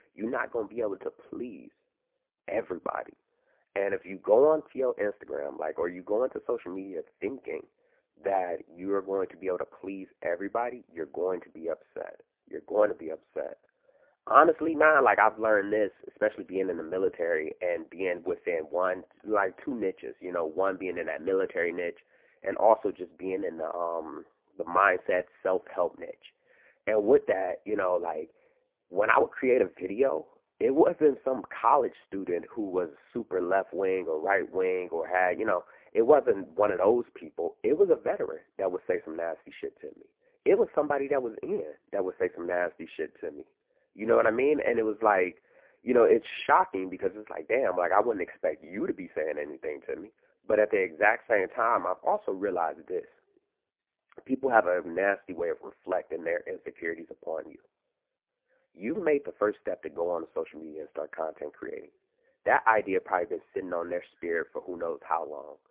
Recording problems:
phone-call audio; poor line; nothing above 3.5 kHz
muffled; very slightly; fading above 2.5 kHz

